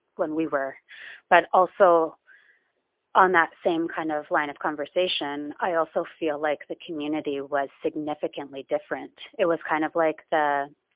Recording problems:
phone-call audio; poor line

